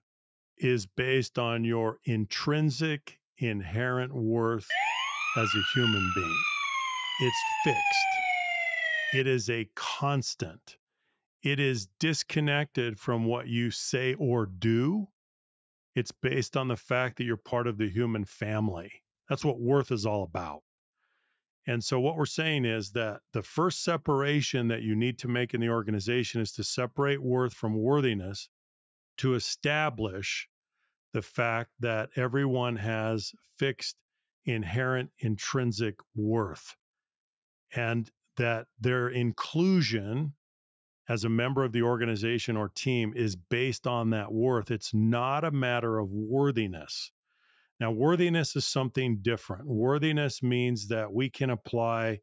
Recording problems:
high frequencies cut off; noticeable; nothing above 8 kHz
siren; loud; from 4.5 to 9 s; peak 4 dB above the speech

